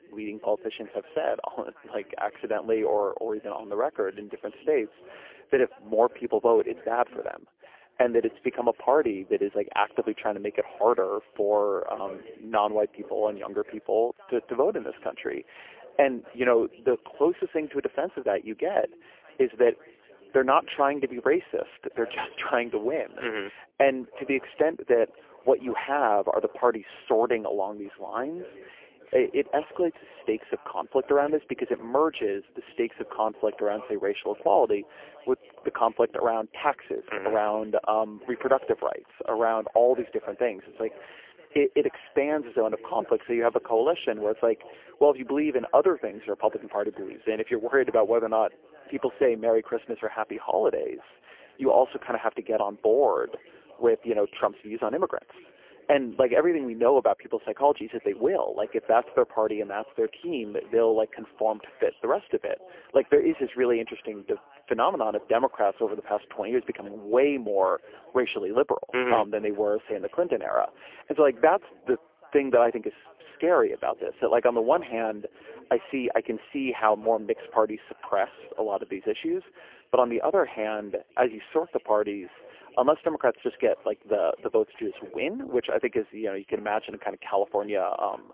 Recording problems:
phone-call audio; poor line; nothing above 3 kHz
background chatter; faint; throughout; 3 voices, 25 dB below the speech

